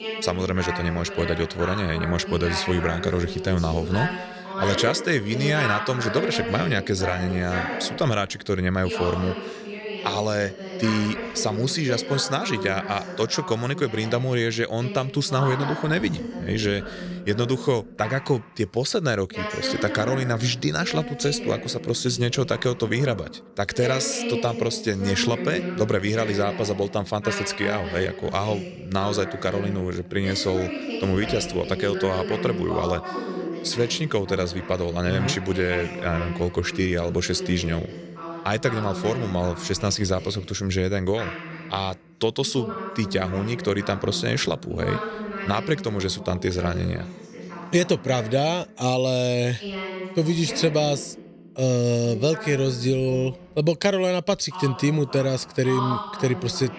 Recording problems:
high frequencies cut off; noticeable; nothing above 8 kHz
voice in the background; loud; throughout; 8 dB below the speech

